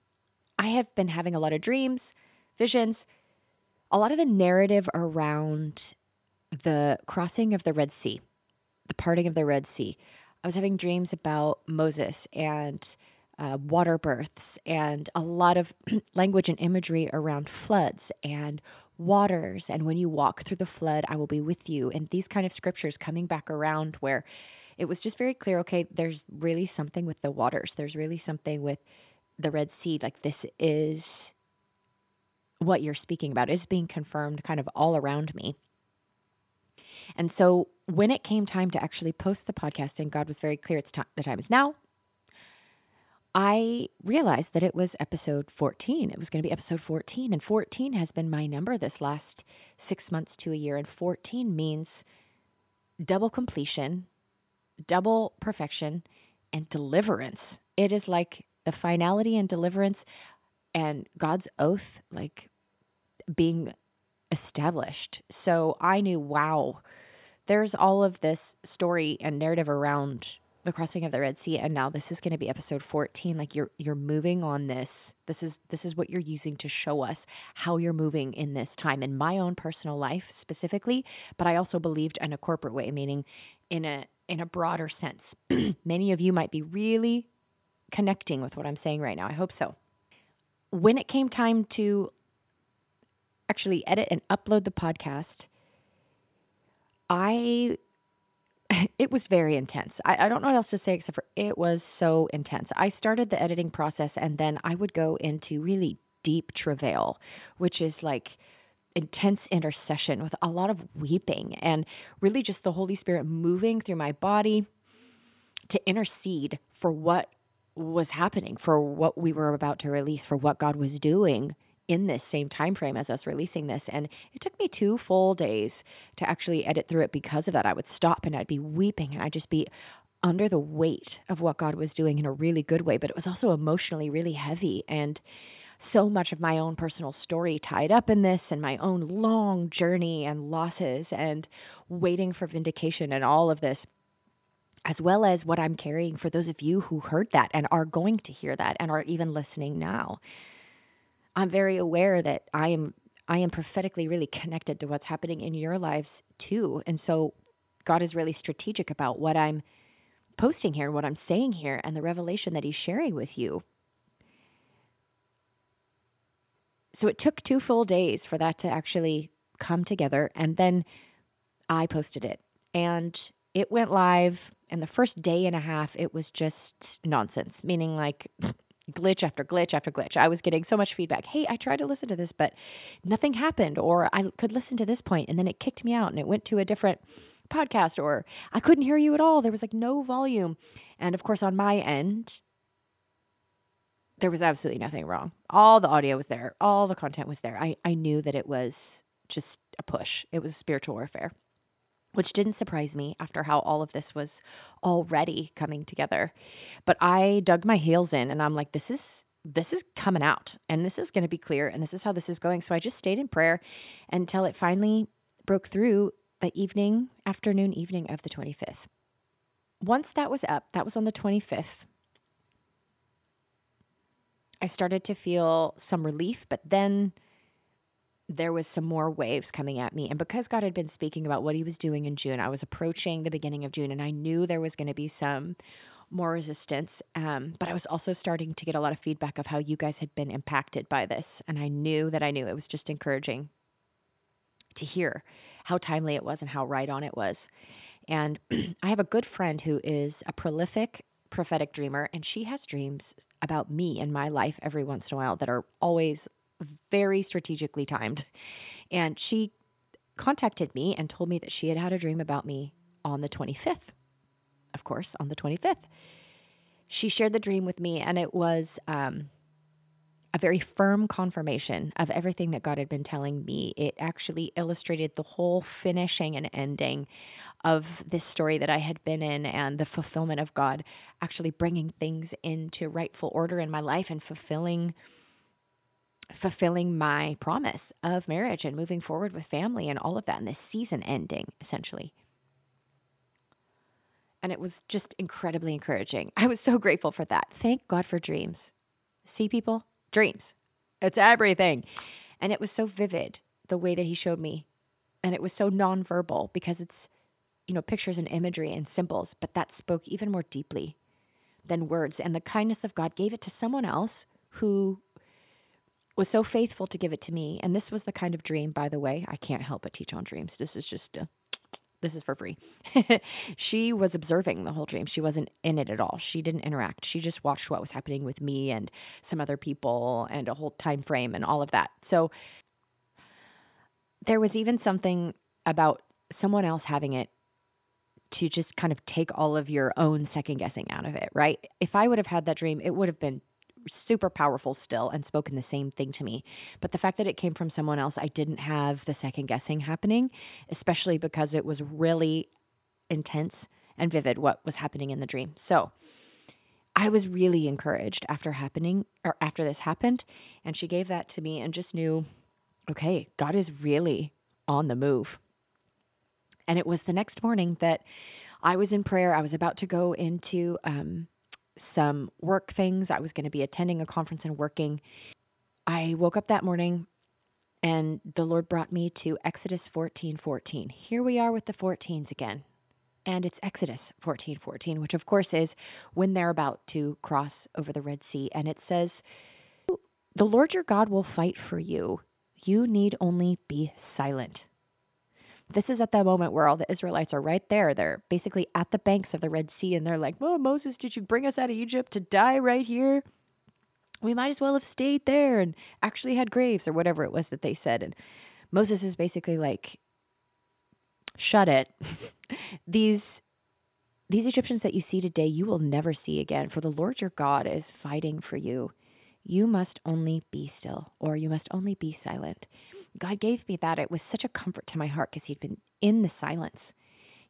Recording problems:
high frequencies cut off; severe; nothing above 4 kHz

